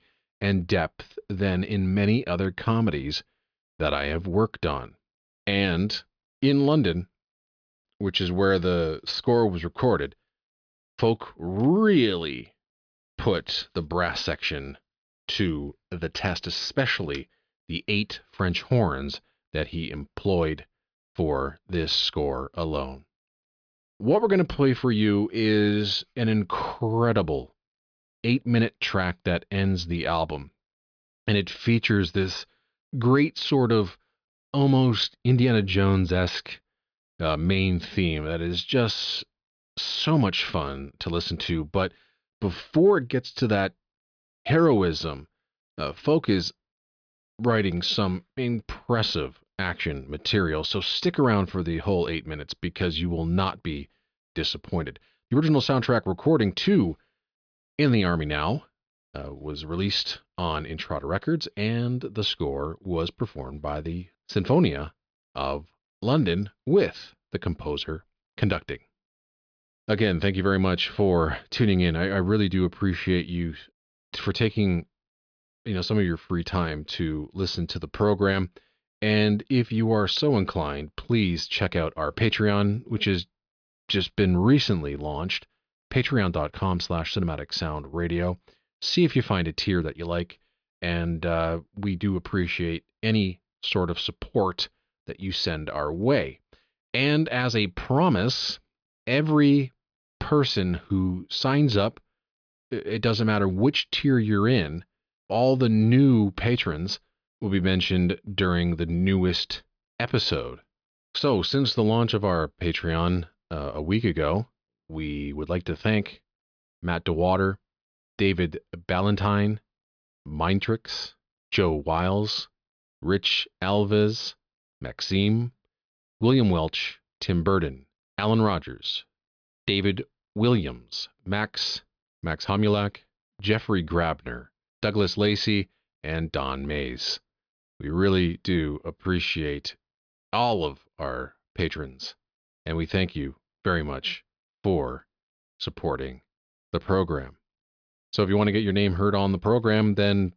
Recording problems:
high frequencies cut off; noticeable; nothing above 5.5 kHz

